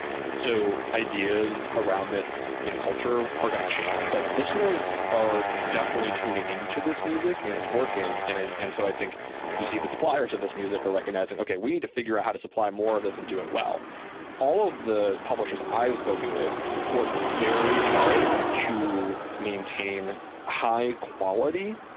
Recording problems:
phone-call audio; poor line
traffic noise; loud; throughout; 2 dB below the speech

